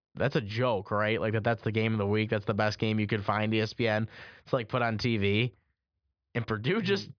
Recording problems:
high frequencies cut off; noticeable; nothing above 5.5 kHz

